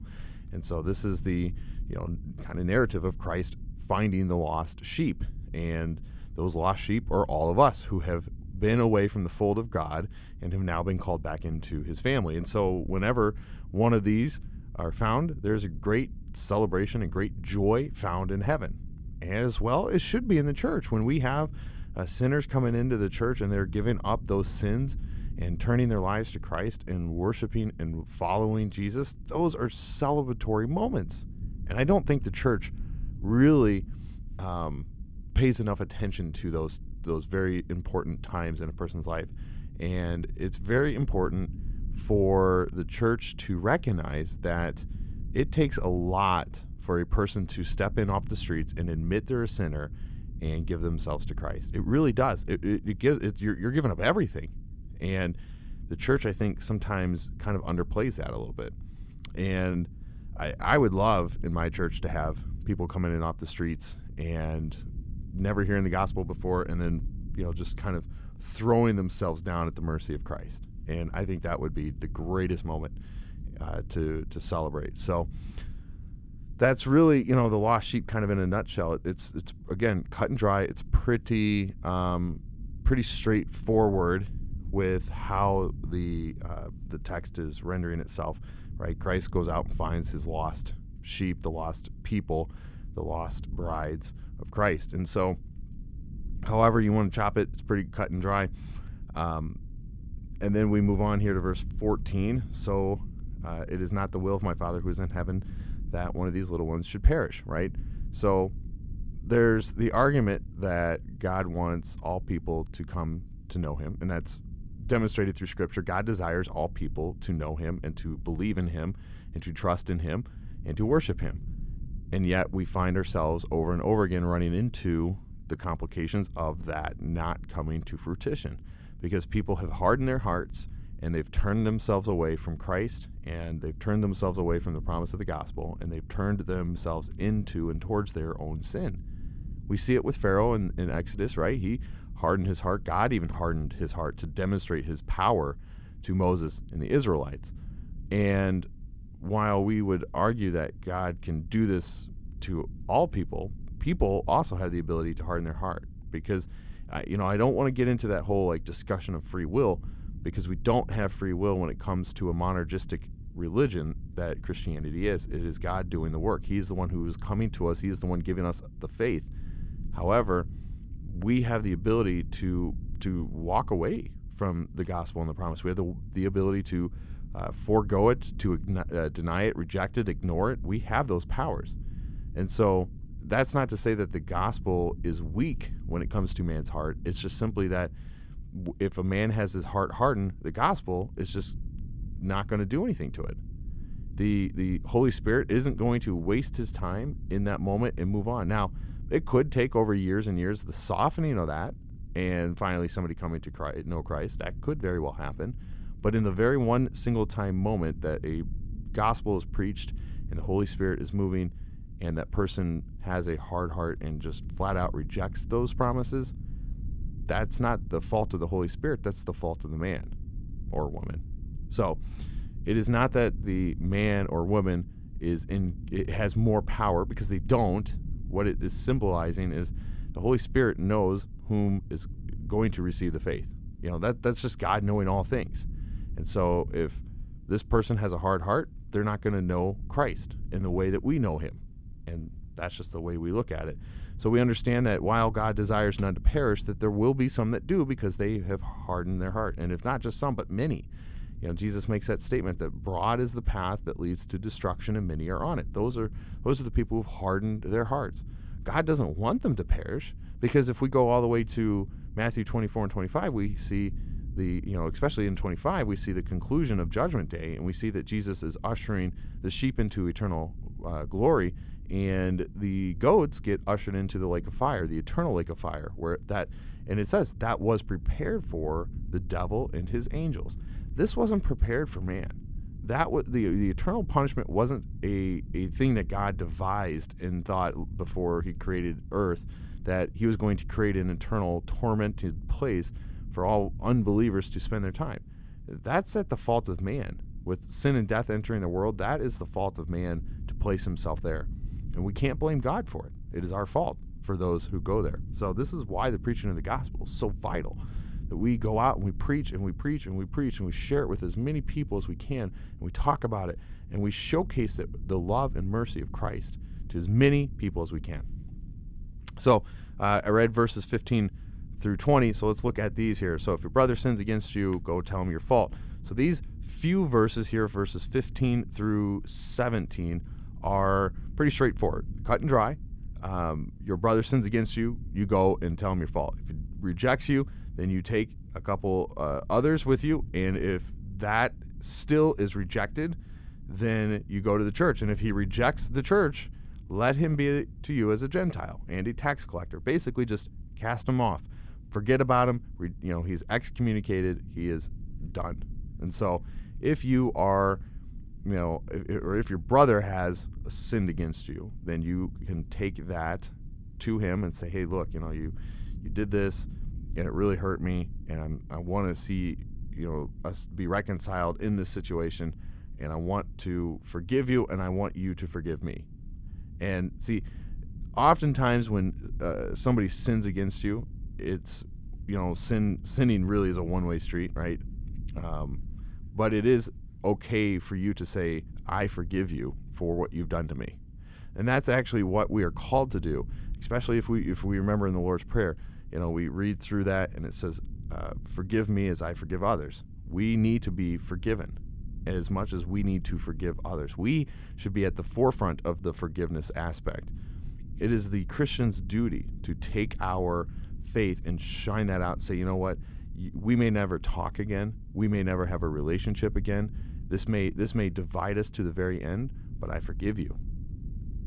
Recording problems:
high frequencies cut off; severe; nothing above 4 kHz
low rumble; faint; throughout; 25 dB below the speech

